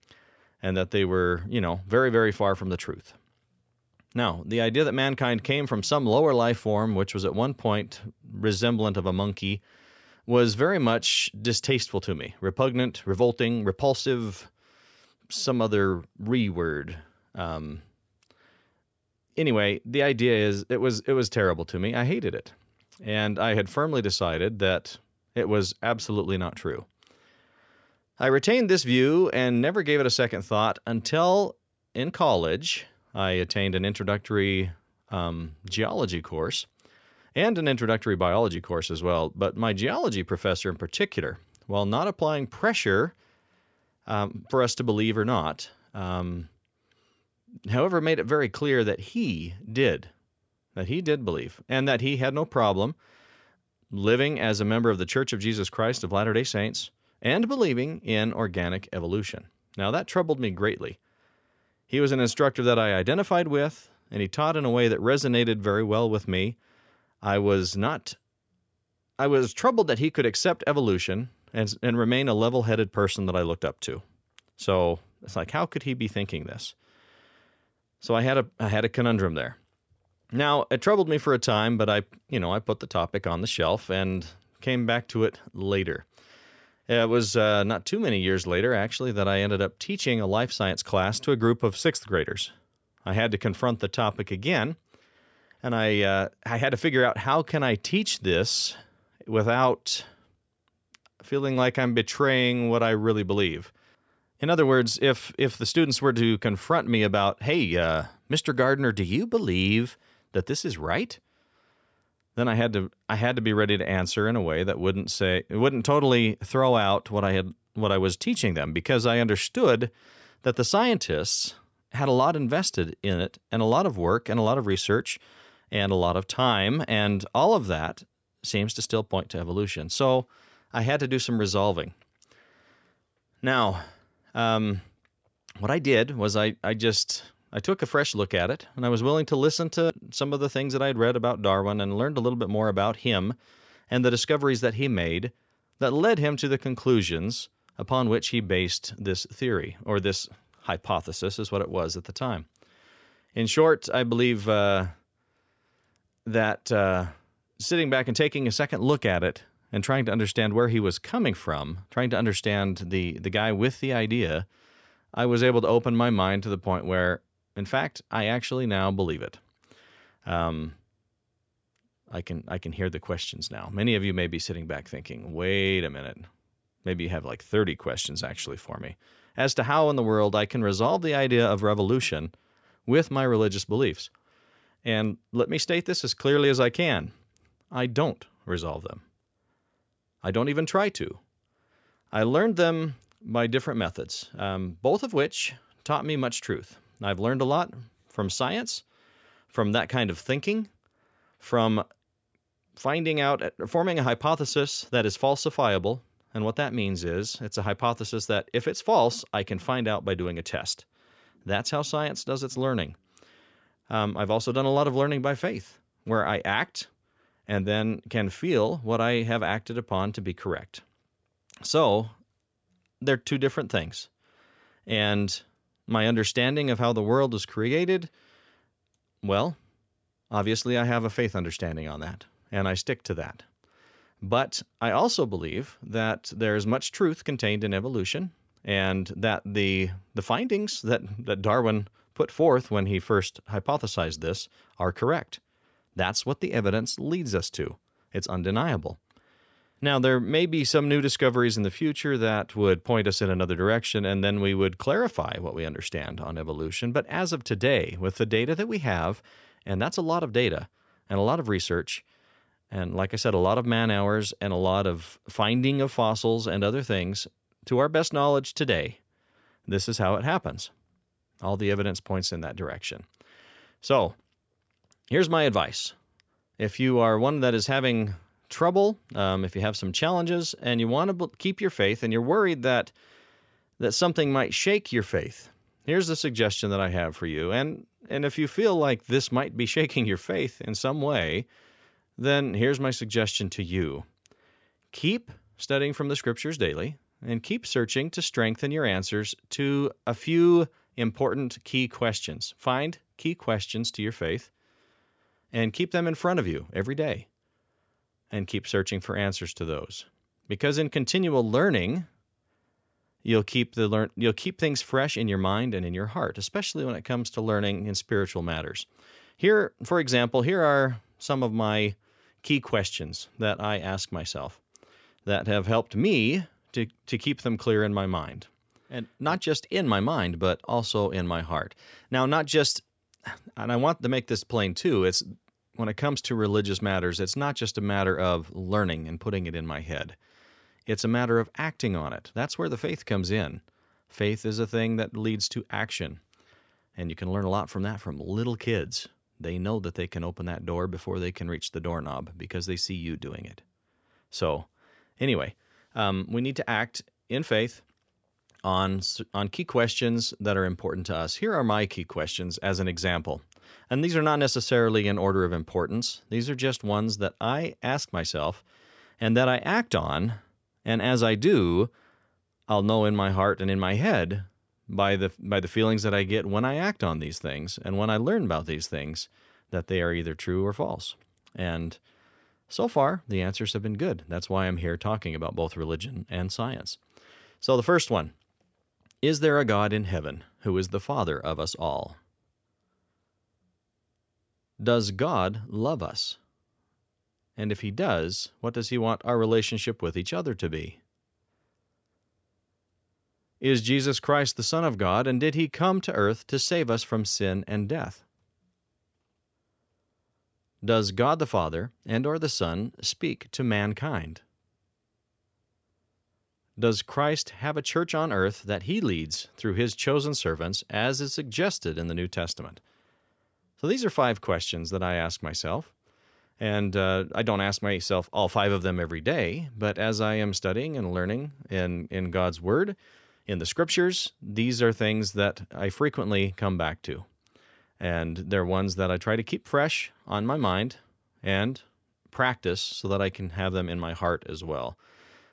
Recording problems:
high frequencies cut off; noticeable; nothing above 8 kHz

